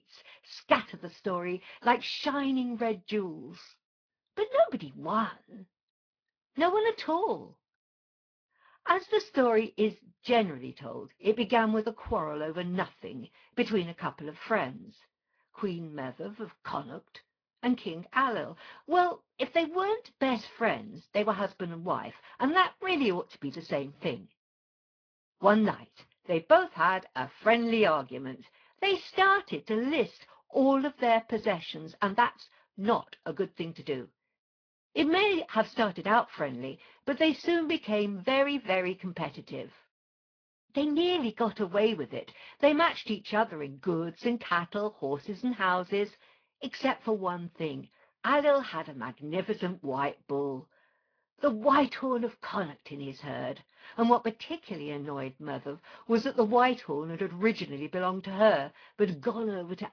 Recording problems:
high frequencies cut off; noticeable; nothing above 5.5 kHz
garbled, watery; slightly

